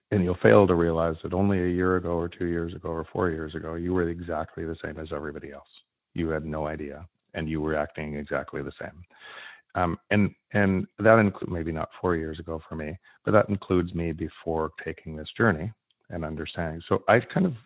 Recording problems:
high frequencies cut off; severe; nothing above 4 kHz
garbled, watery; slightly

